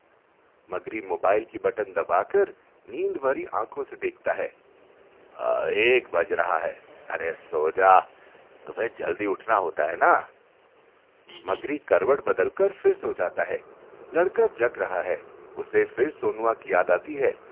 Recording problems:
phone-call audio; poor line; nothing above 3 kHz
traffic noise; faint; throughout; 25 dB below the speech

